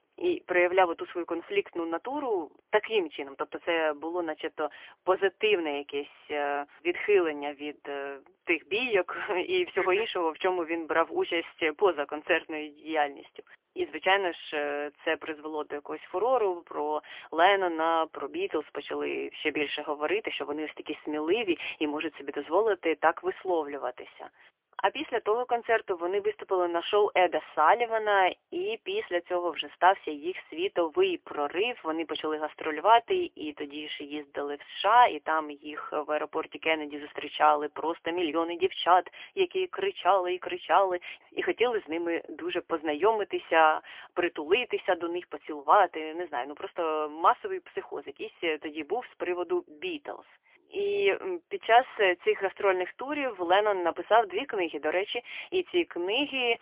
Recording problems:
phone-call audio; poor line; nothing above 3.5 kHz

